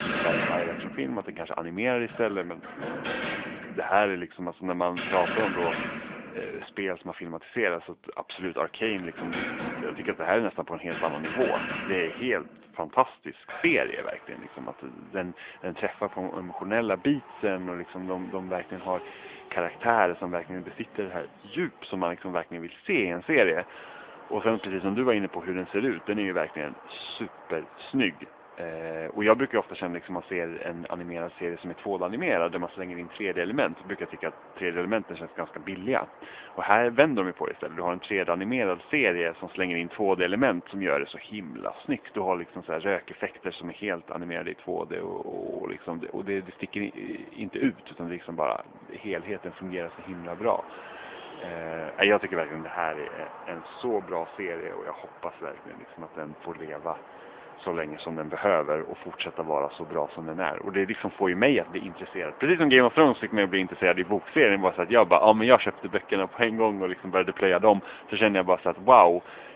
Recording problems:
phone-call audio
traffic noise; noticeable; throughout; 15 dB below the speech

